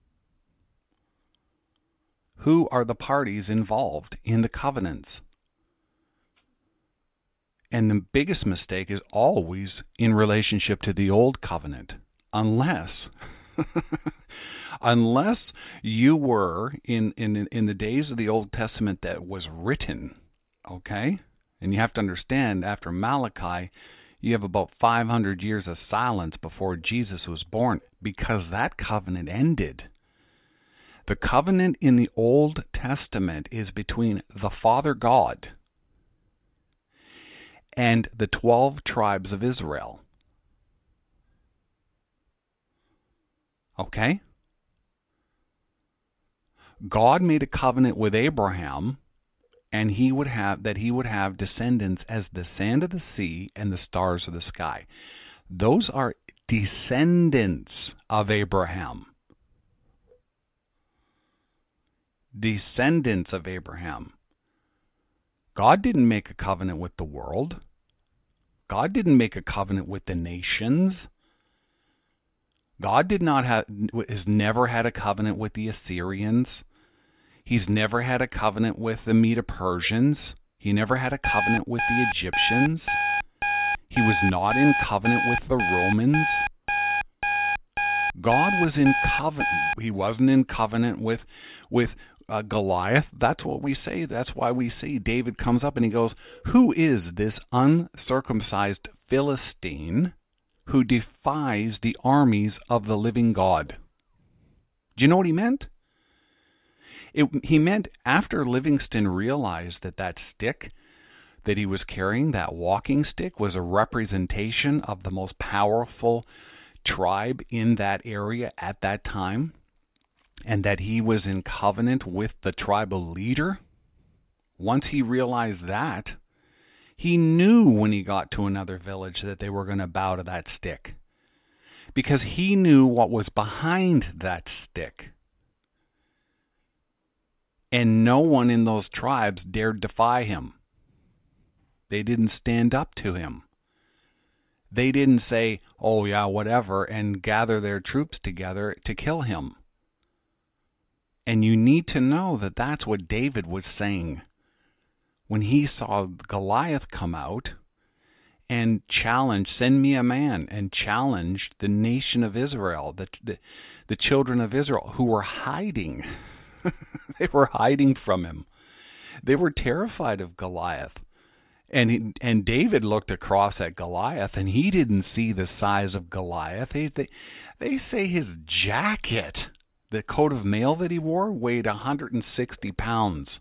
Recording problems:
high frequencies cut off; severe; nothing above 4 kHz
alarm; loud; from 1:21 to 1:30; peak 1 dB above the speech

